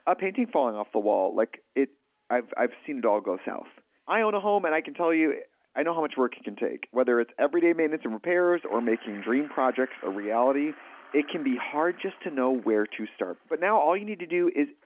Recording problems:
phone-call audio
traffic noise; faint; throughout; 20 dB below the speech

